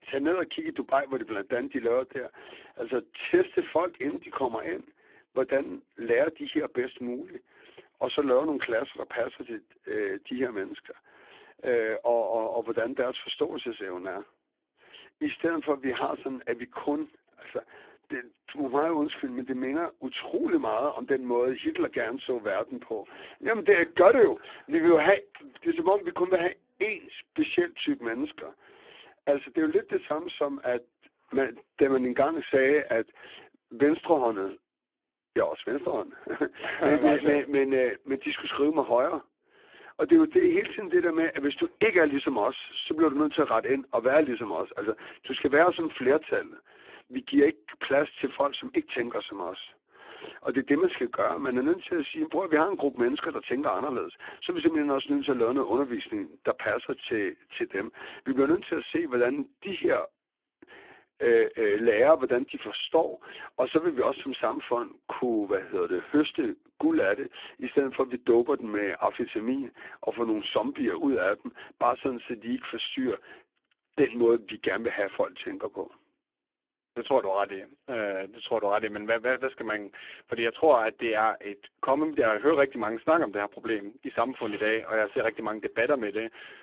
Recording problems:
phone-call audio; poor line

